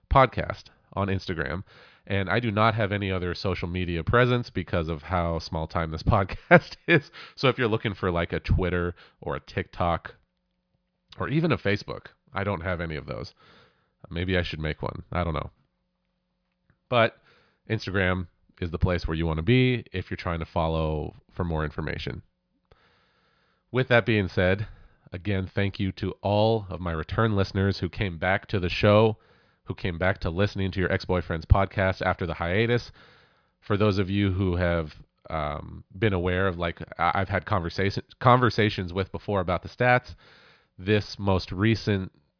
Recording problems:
high frequencies cut off; noticeable; nothing above 5.5 kHz

